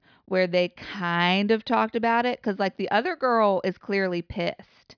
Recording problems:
high frequencies cut off; noticeable; nothing above 5.5 kHz

